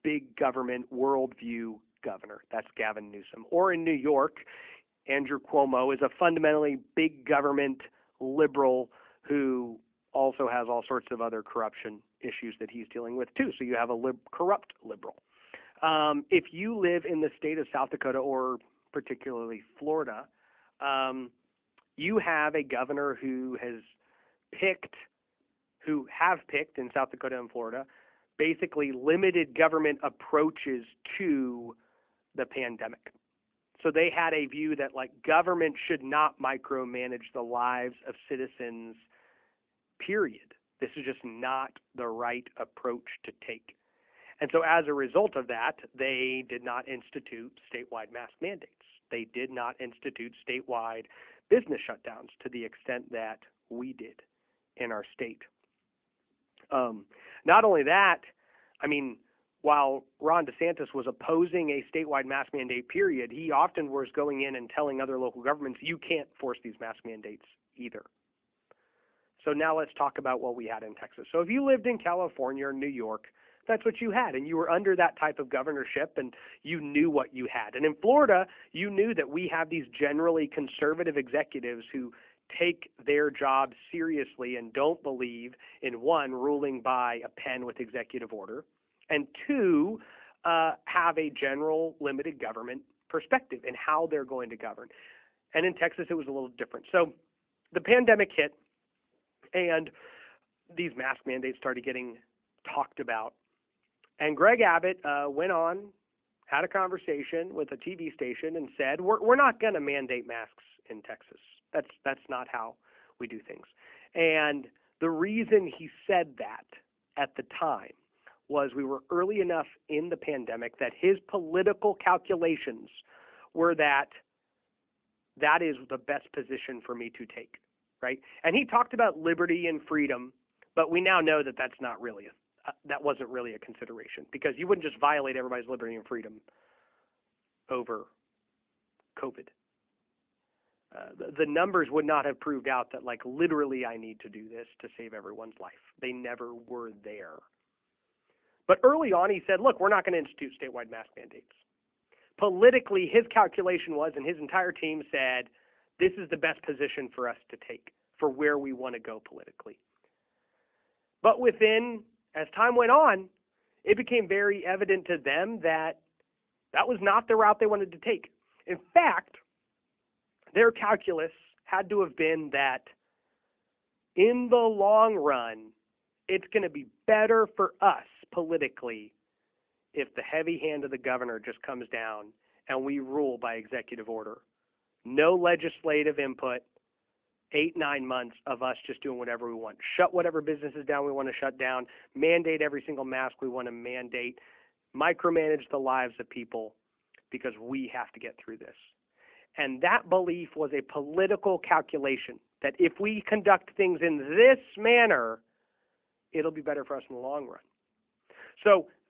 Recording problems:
phone-call audio; nothing above 3 kHz

